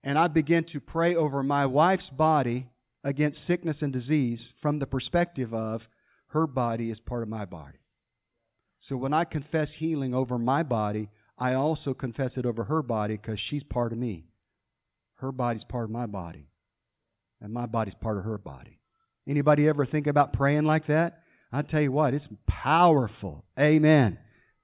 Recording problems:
high frequencies cut off; severe; nothing above 4 kHz

